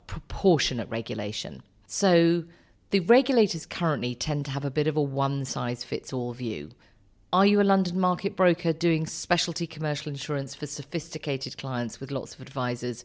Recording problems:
high frequencies cut off; noticeable; nothing above 8 kHz

